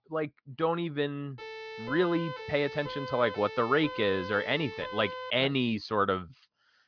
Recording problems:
high frequencies cut off; noticeable; nothing above 5.5 kHz
siren; noticeable; from 1.5 to 5.5 s; peak 8 dB below the speech

